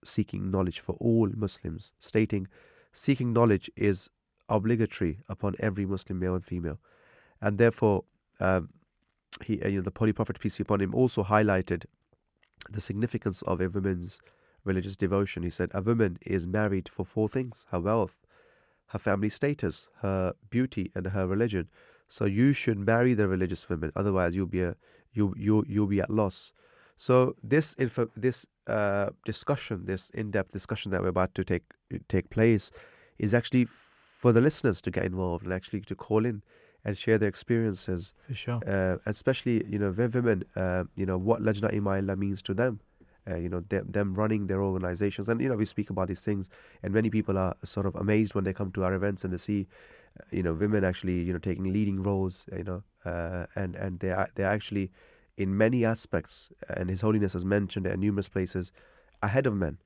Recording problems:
high frequencies cut off; severe; nothing above 4 kHz

